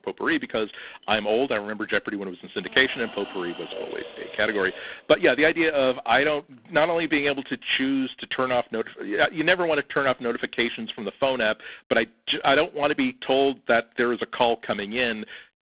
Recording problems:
phone-call audio; poor line
household noises; noticeable; until 7.5 s; 15 dB below the speech

